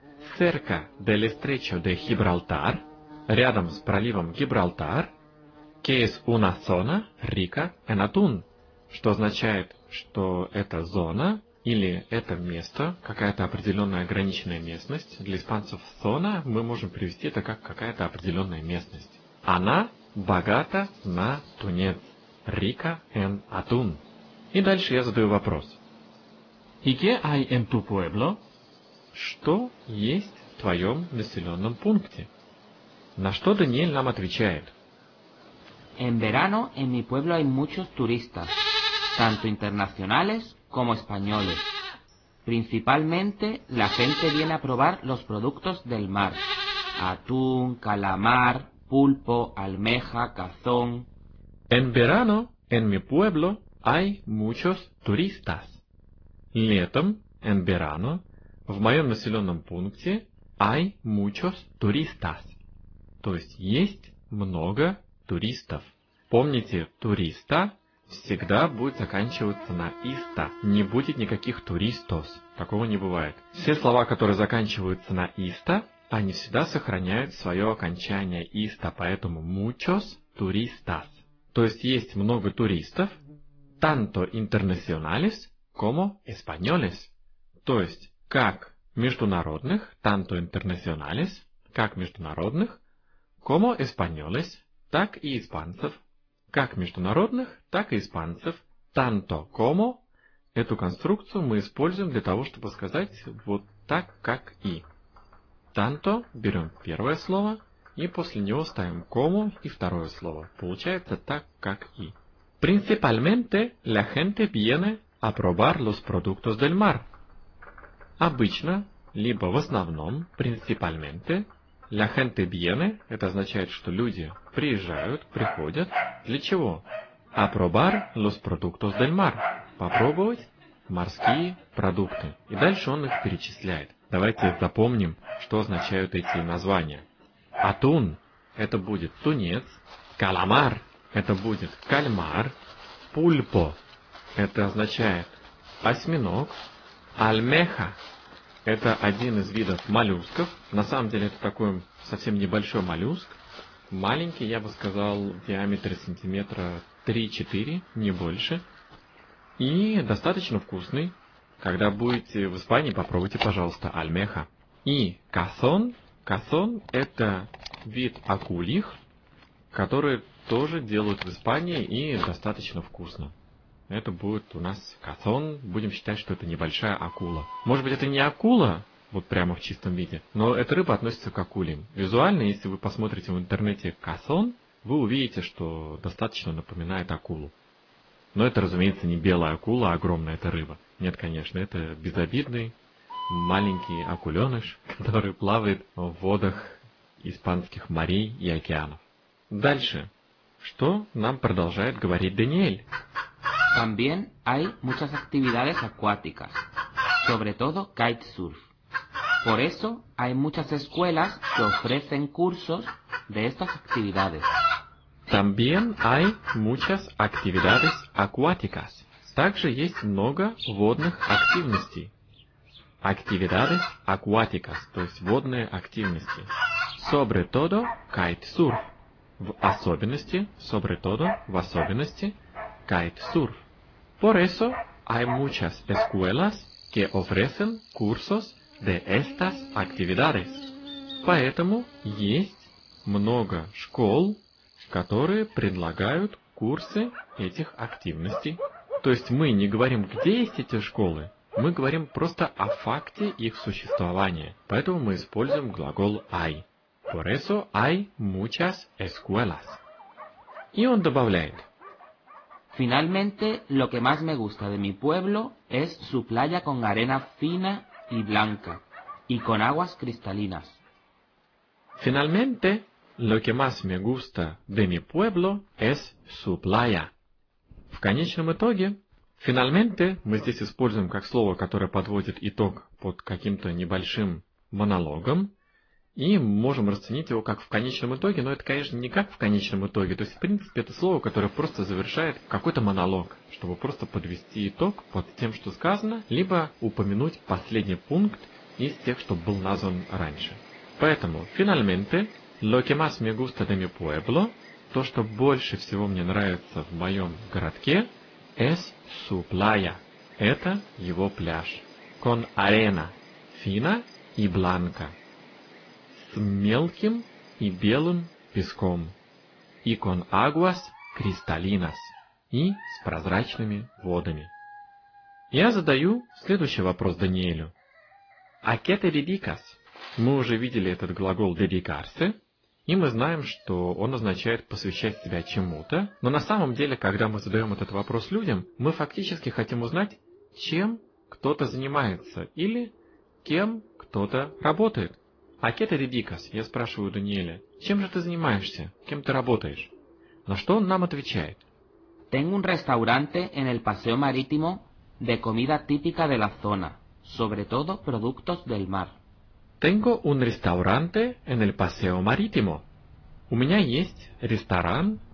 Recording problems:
high frequencies cut off; noticeable; nothing above 5.5 kHz
garbled, watery; slightly
animal sounds; loud; throughout; 7 dB below the speech

